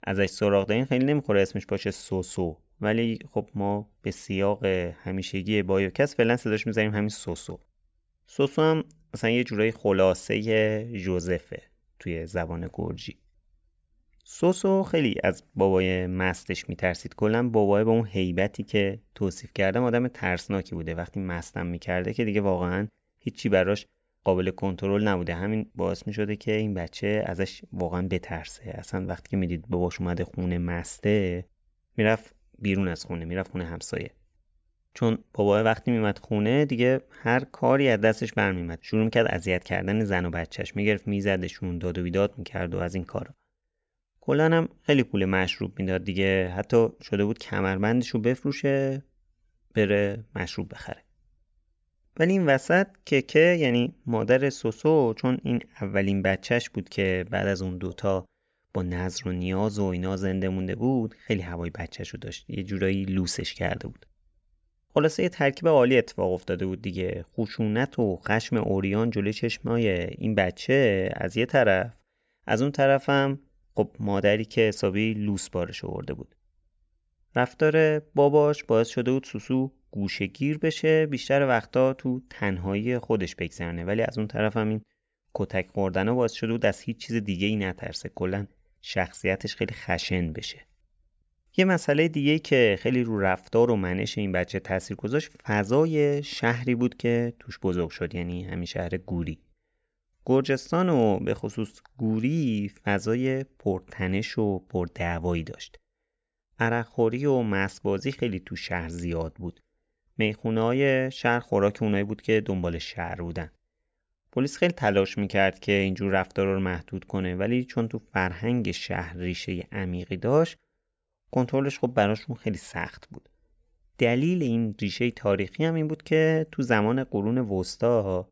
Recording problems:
high frequencies cut off; noticeable; nothing above 8 kHz

